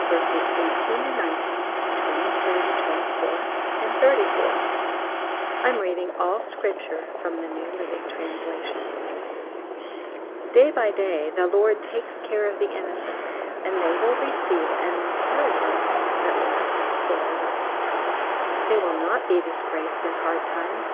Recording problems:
phone-call audio; nothing above 3.5 kHz
traffic noise; very loud; throughout; as loud as the speech

